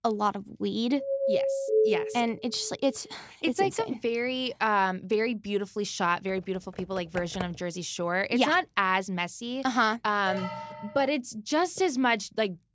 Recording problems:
high frequencies cut off; noticeable; nothing above 8 kHz
doorbell; loud; from 1 to 2 s; peak 4 dB above the speech
keyboard typing; faint; from 6.5 to 7.5 s; peak 10 dB below the speech
alarm; noticeable; at 10 s; peak 6 dB below the speech

